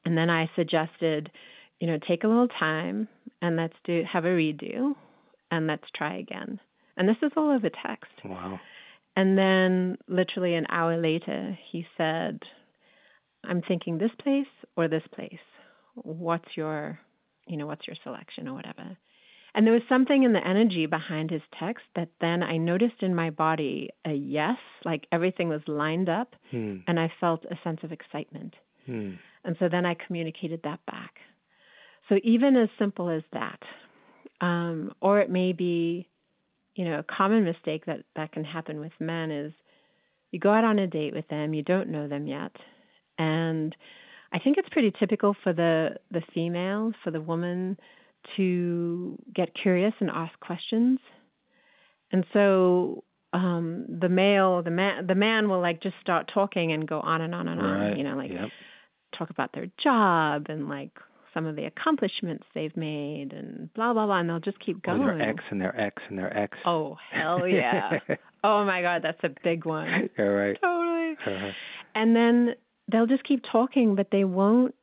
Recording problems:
phone-call audio

